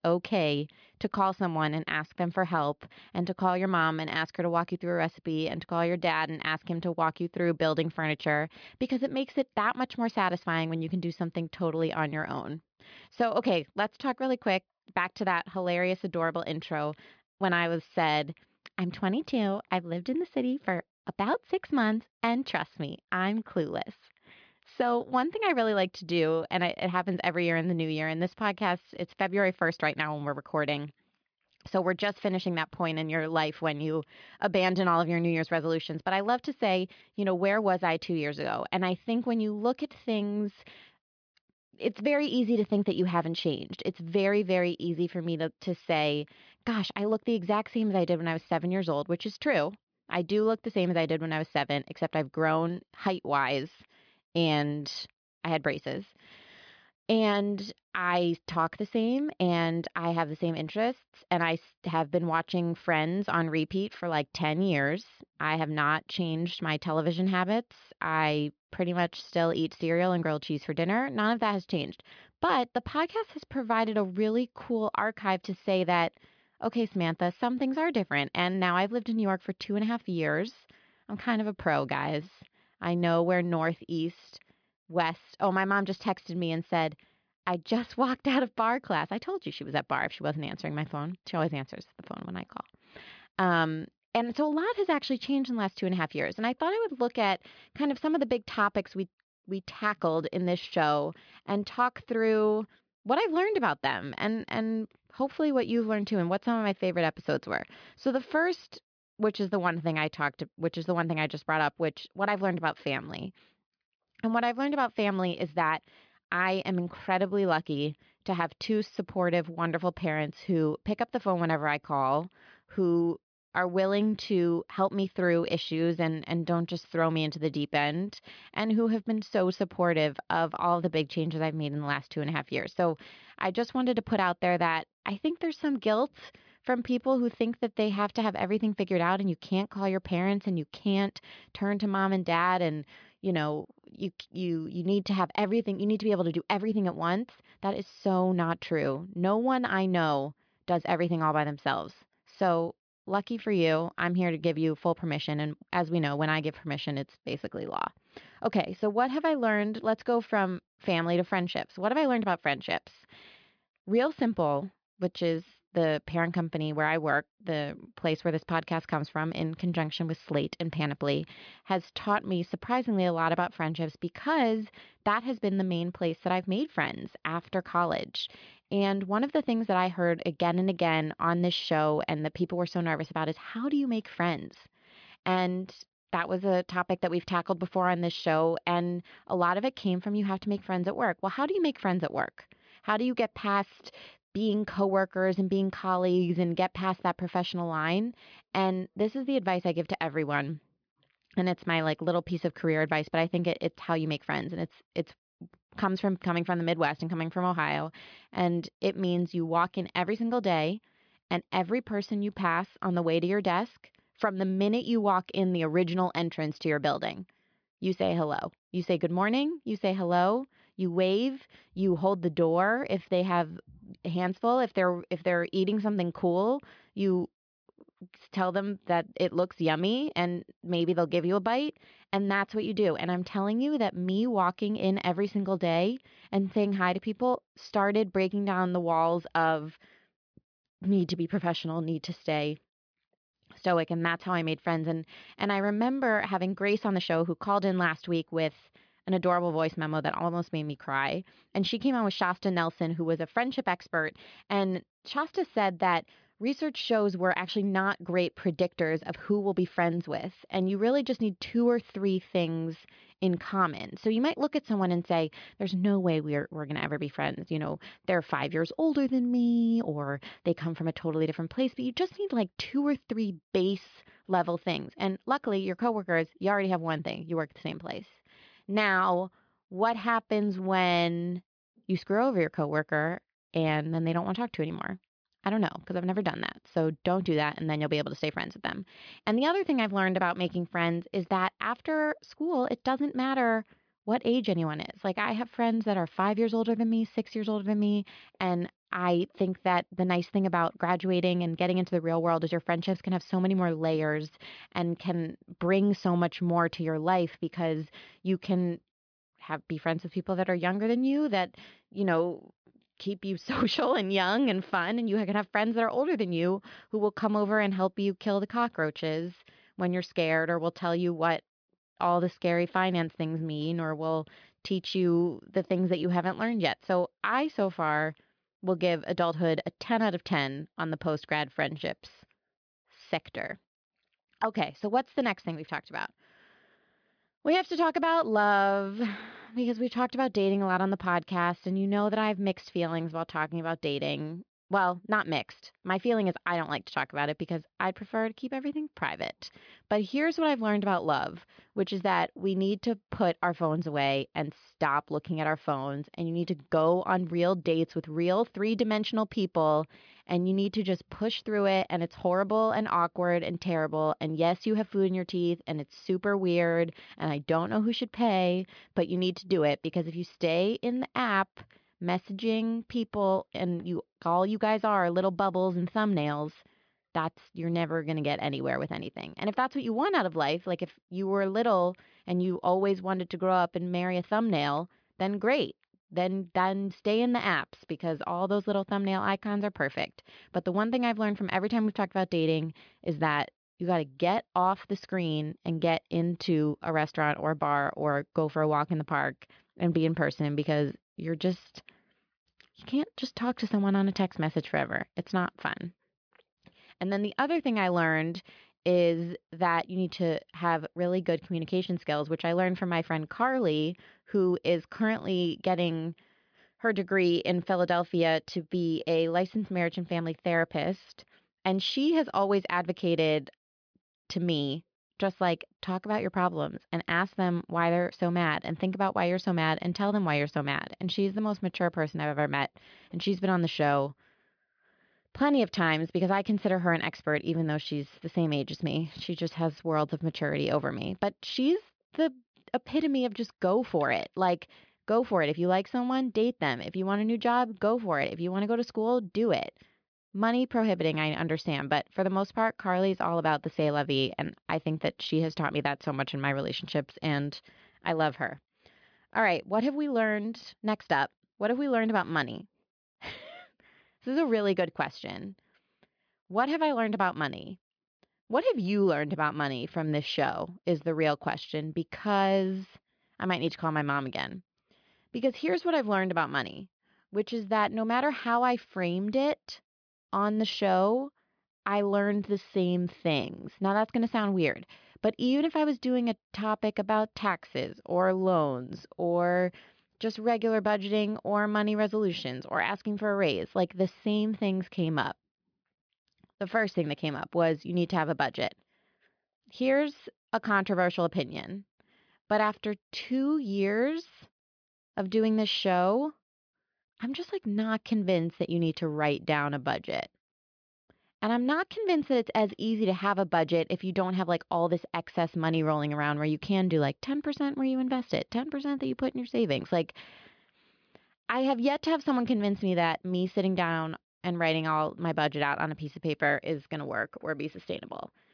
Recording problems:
high frequencies cut off; noticeable; nothing above 5.5 kHz

